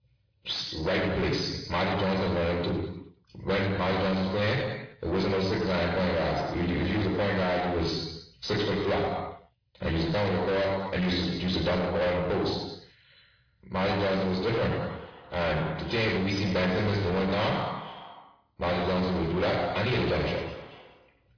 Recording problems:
distortion; heavy; 6 dB below the speech
off-mic speech; far
room echo; noticeable; dies away in 0.9 s
high frequencies cut off; noticeable; nothing above 5 kHz
echo of what is said; faint; from 14 s on; 420 ms later, 20 dB below the speech
garbled, watery; slightly

